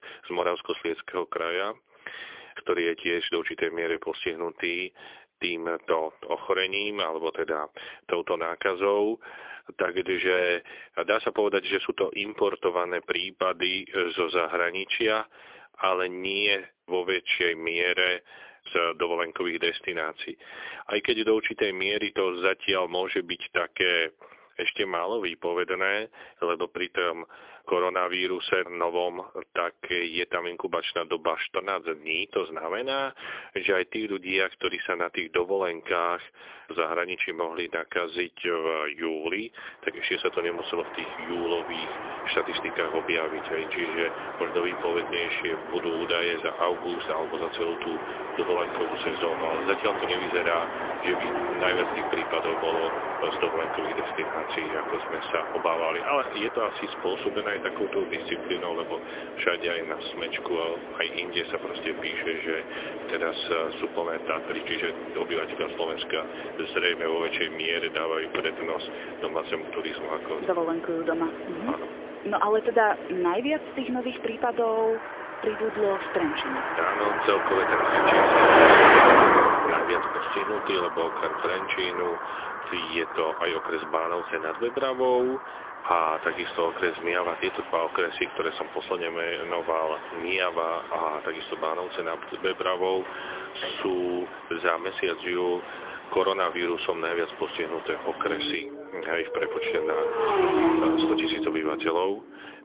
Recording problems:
phone-call audio; poor line; nothing above 3.5 kHz
traffic noise; loud; from 40 s on; 1 dB below the speech

